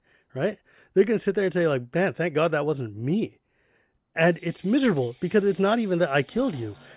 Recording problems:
high frequencies cut off; severe; nothing above 4 kHz
machinery noise; faint; from 4.5 s on; 30 dB below the speech

